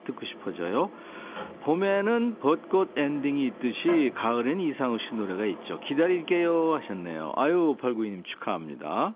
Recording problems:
phone-call audio; nothing above 3.5 kHz
wind in the background; noticeable; throughout; 15 dB below the speech

